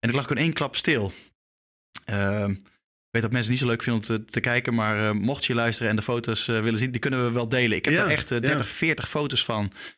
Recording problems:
high frequencies cut off; severe; nothing above 4 kHz

